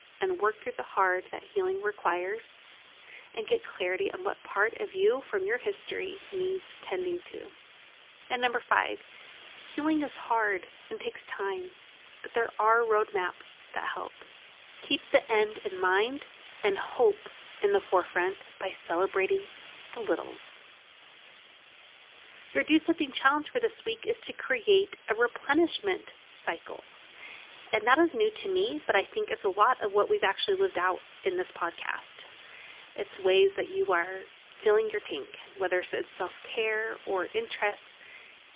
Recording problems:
phone-call audio; poor line; nothing above 3.5 kHz
hiss; faint; throughout; 20 dB below the speech

